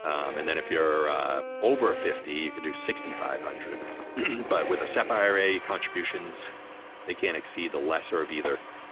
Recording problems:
phone-call audio; nothing above 3.5 kHz
muffled; very slightly; fading above 2.5 kHz
background music; noticeable; throughout; 10 dB below the speech
traffic noise; noticeable; throughout; 15 dB below the speech
footsteps; faint; at 3.5 s; peak 15 dB below the speech
jangling keys; faint; at 6.5 s; peak 15 dB below the speech
door banging; faint; at 8.5 s; peak 10 dB below the speech

